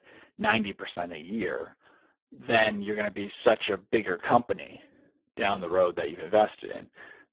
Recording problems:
phone-call audio; poor line

